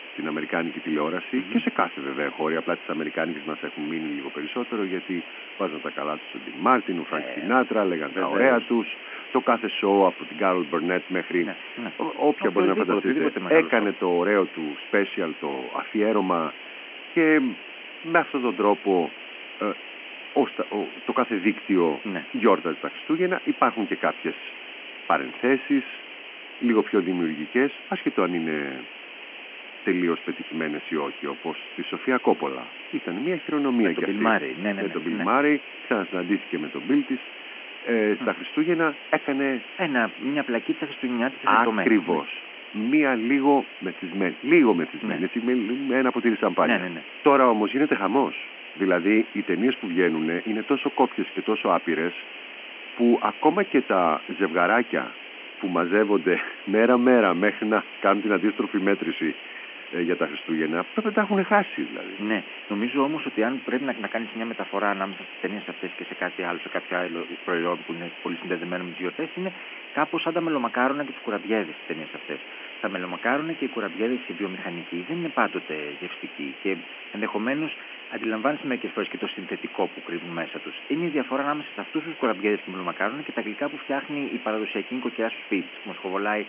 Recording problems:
phone-call audio
hiss; noticeable; throughout; 15 dB below the speech

